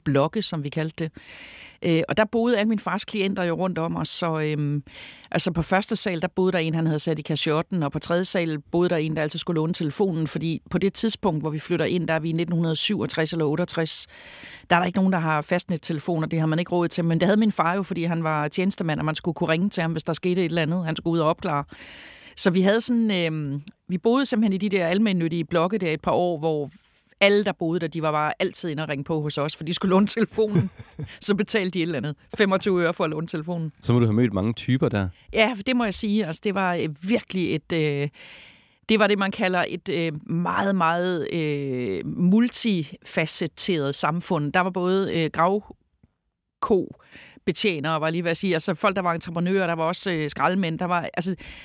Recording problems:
high frequencies cut off; severe; nothing above 4 kHz

